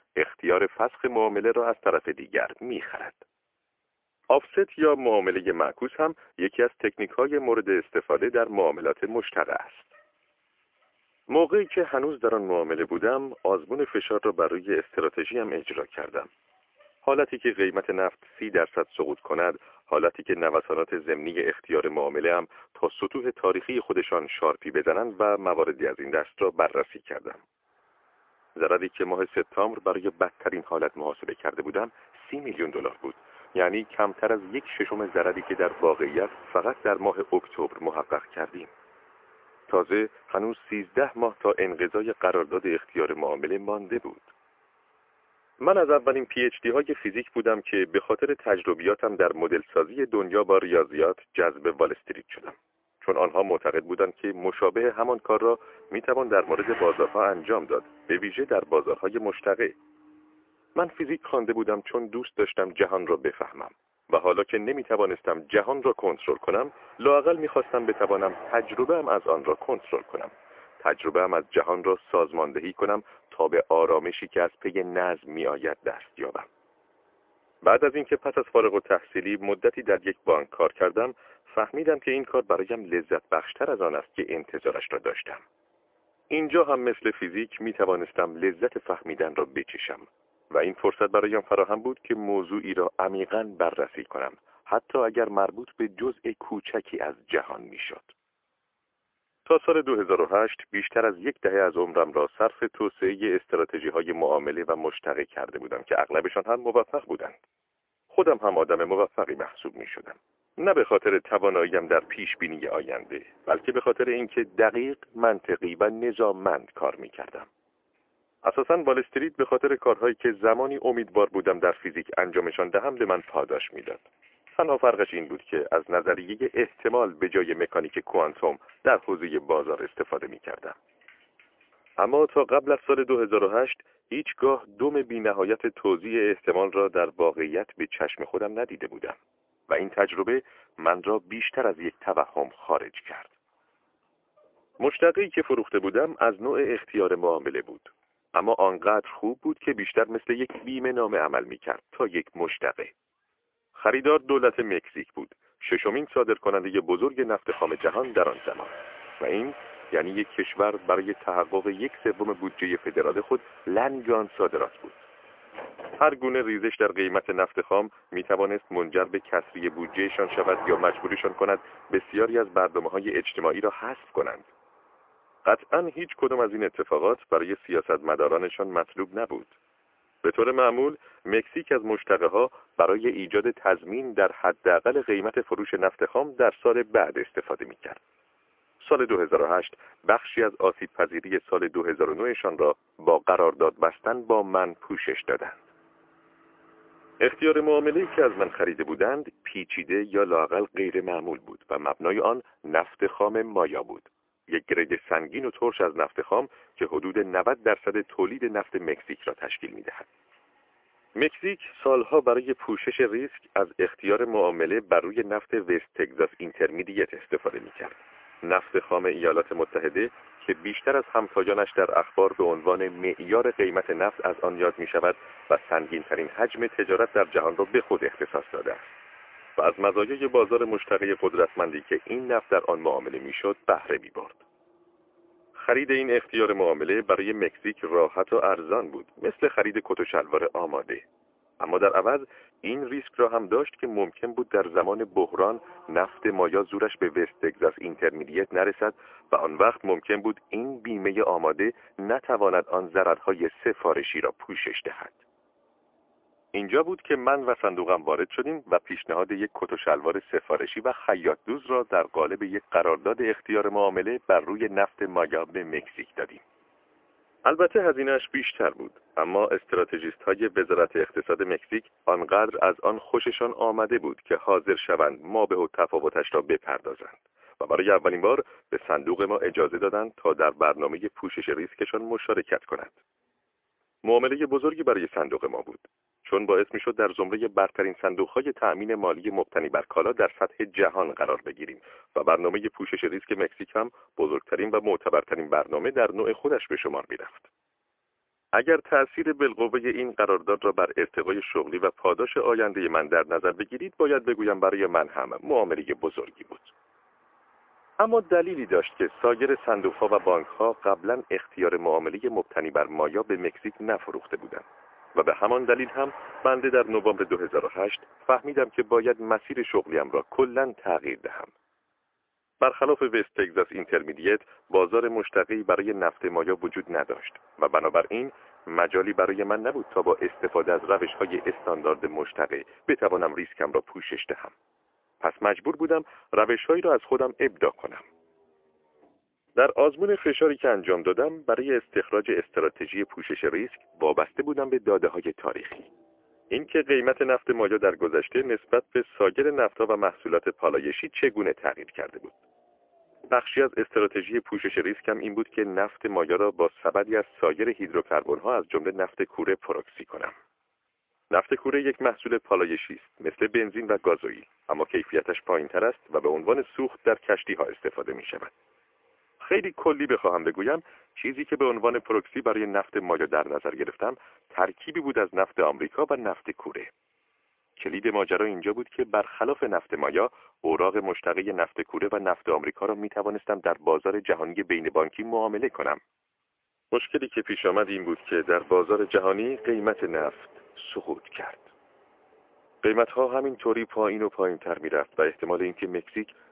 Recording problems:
phone-call audio; poor line; nothing above 3 kHz
traffic noise; faint; throughout; 25 dB below the speech

